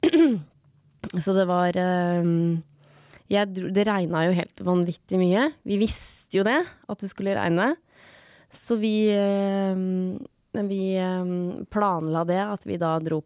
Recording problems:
high frequencies cut off; severe; nothing above 4 kHz

